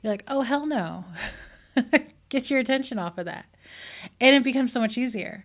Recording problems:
high frequencies cut off; severe; nothing above 4 kHz

